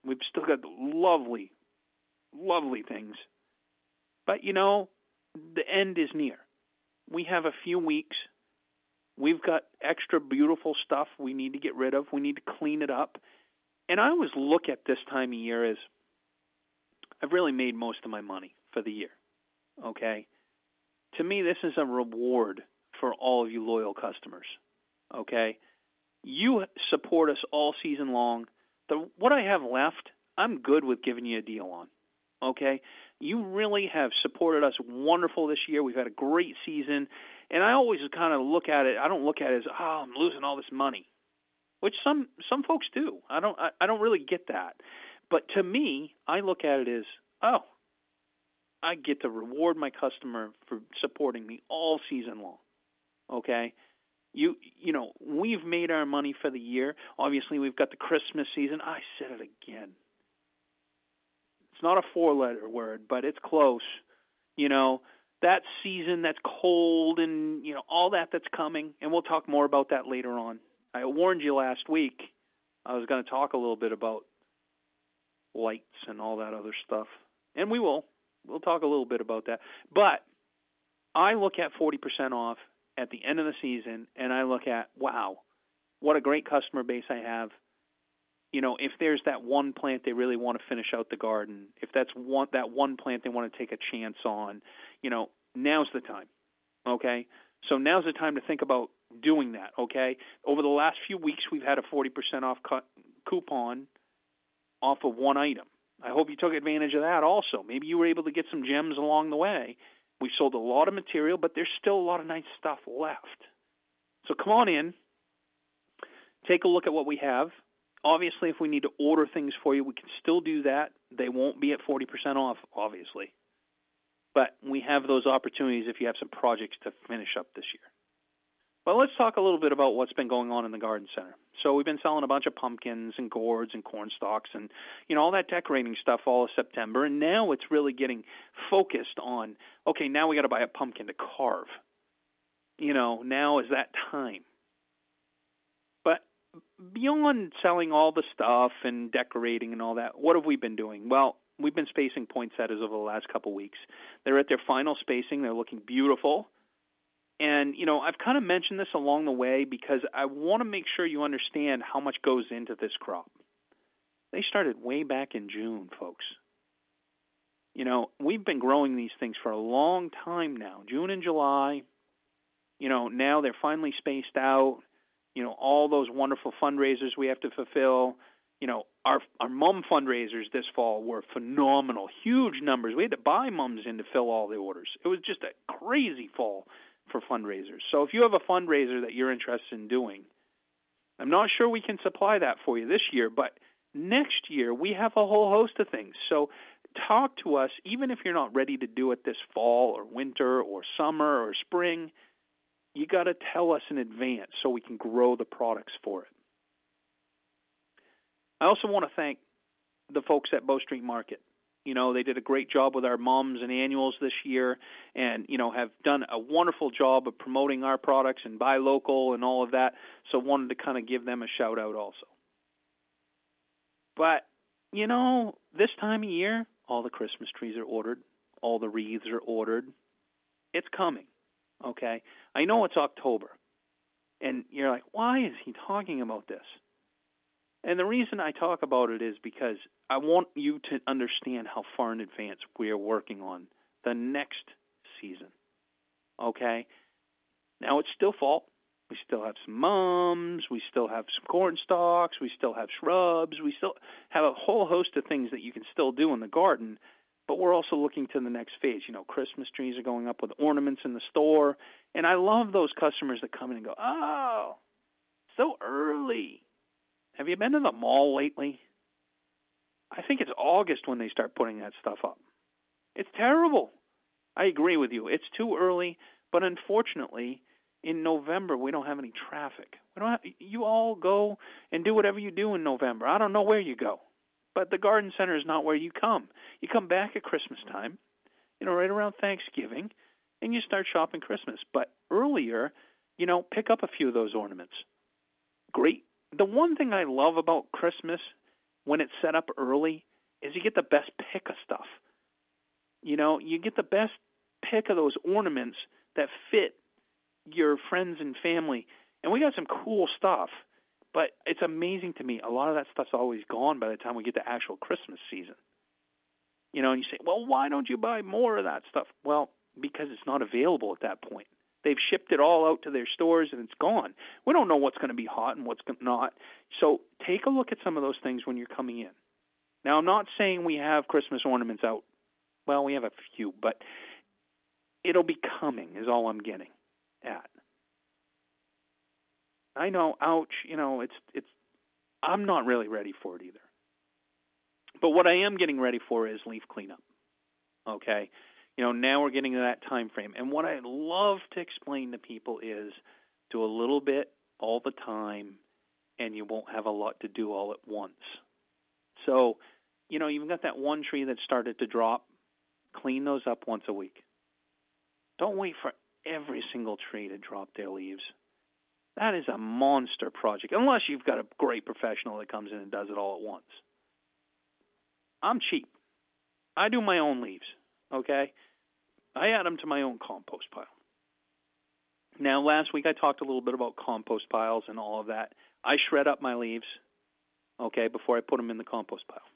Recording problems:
phone-call audio; nothing above 3.5 kHz

